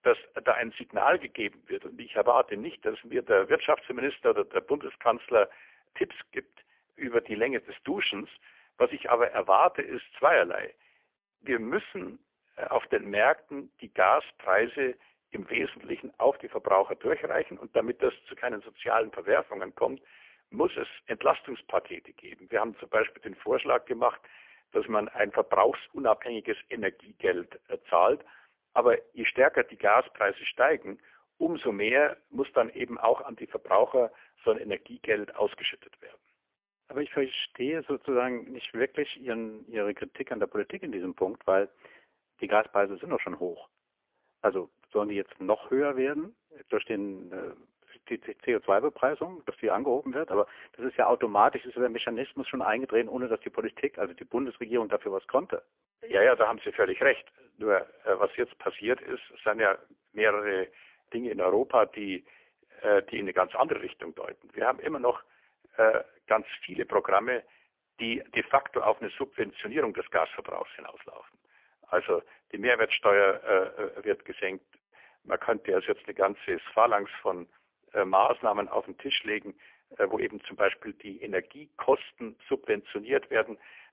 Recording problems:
phone-call audio; poor line; nothing above 3.5 kHz

